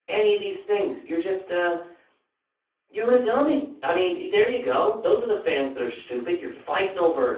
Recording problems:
off-mic speech; far
room echo; slight; dies away in 0.3 s
phone-call audio

